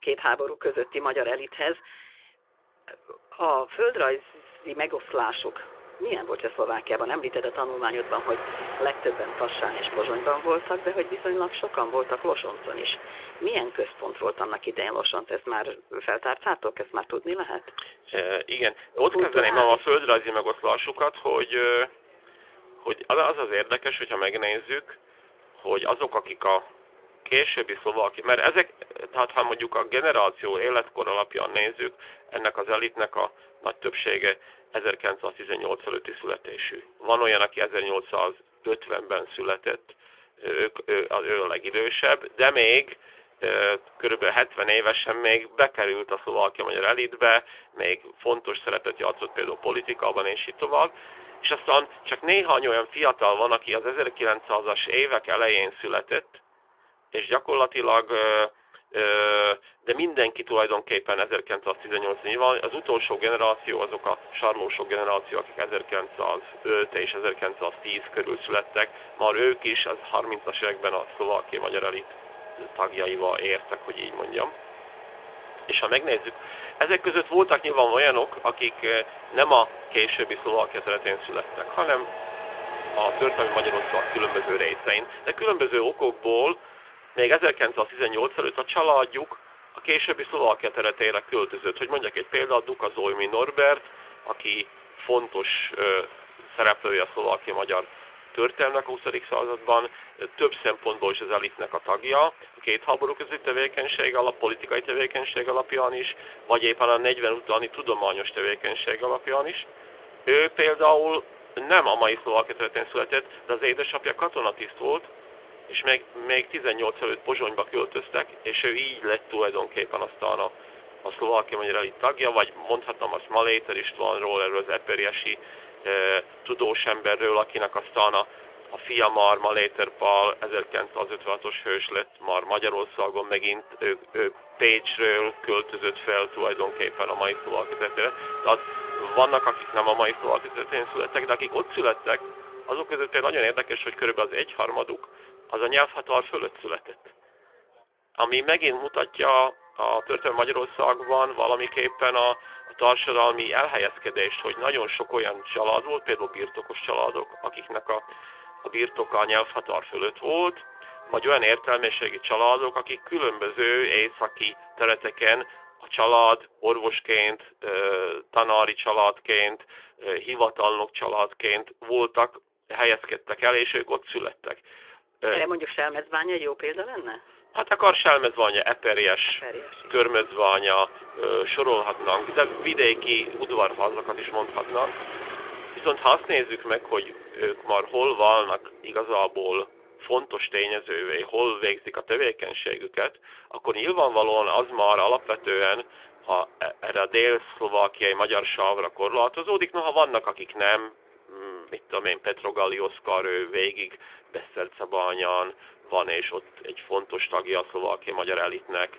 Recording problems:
phone-call audio; nothing above 3.5 kHz
traffic noise; noticeable; throughout; 15 dB below the speech

